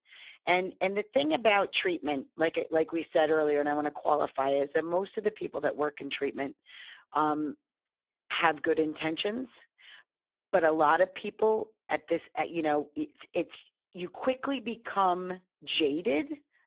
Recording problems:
phone-call audio; poor line; nothing above 3.5 kHz

